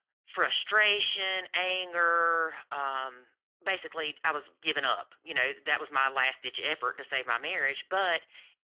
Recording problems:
thin; very; fading below 500 Hz
phone-call audio; nothing above 3.5 kHz

